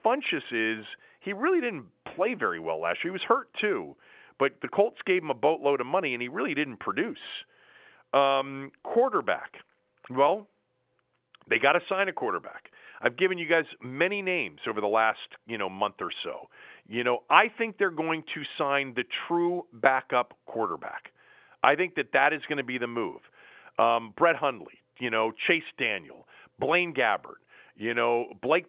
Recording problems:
phone-call audio; nothing above 3.5 kHz

